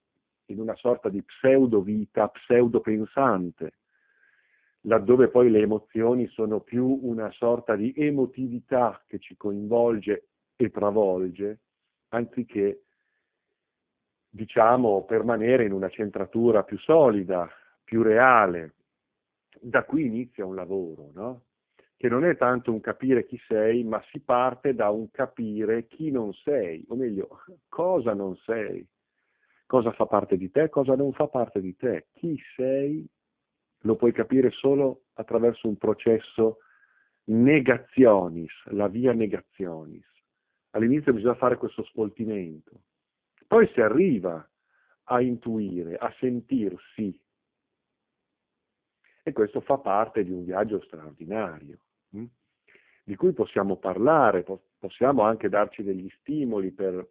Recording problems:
phone-call audio; poor line

